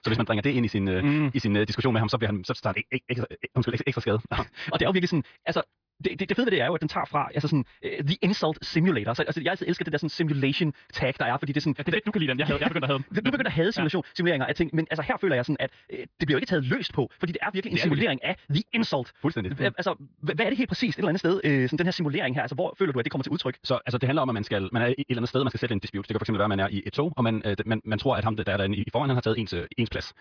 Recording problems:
wrong speed, natural pitch; too fast; 1.7 times normal speed
high frequencies cut off; noticeable; nothing above 5.5 kHz

